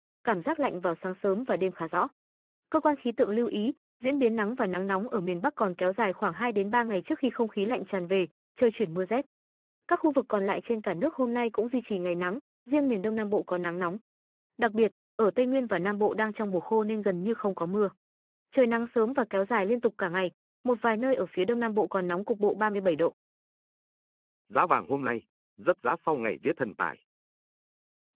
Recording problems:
phone-call audio

